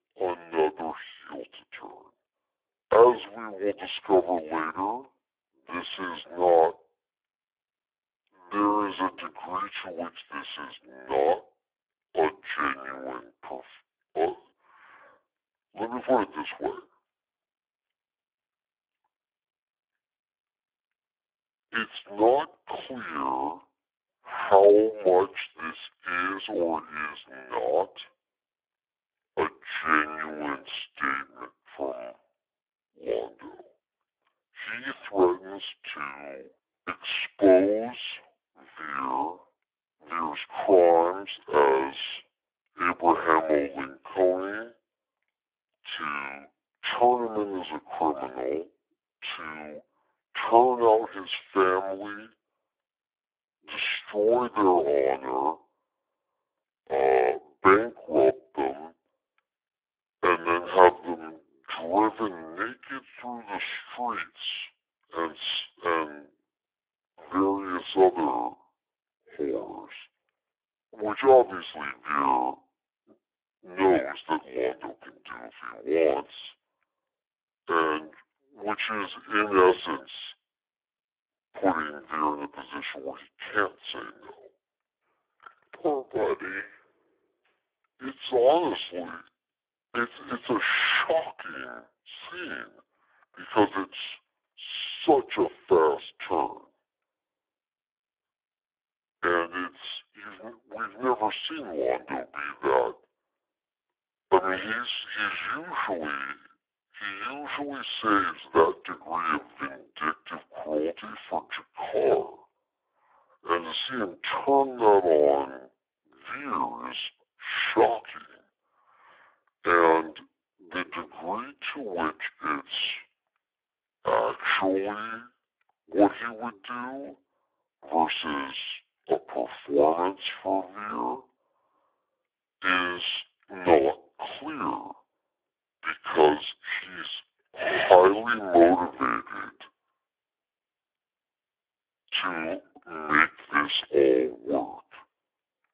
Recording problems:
phone-call audio; poor line; nothing above 3.5 kHz
wrong speed and pitch; too slow and too low; 0.6 times normal speed

